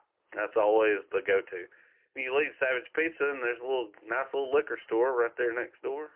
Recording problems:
phone-call audio; poor line; nothing above 3 kHz

